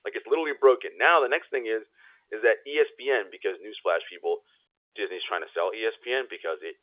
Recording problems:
phone-call audio; nothing above 3.5 kHz

